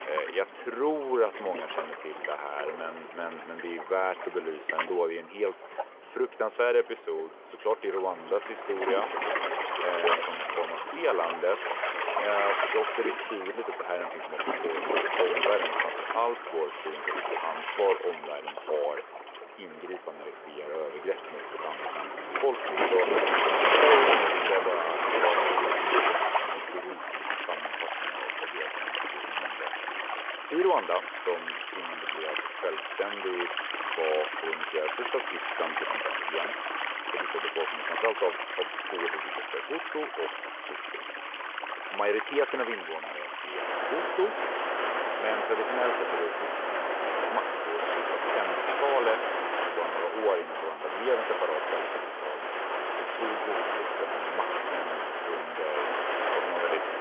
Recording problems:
phone-call audio
rain or running water; very loud; throughout; 2 dB above the speech

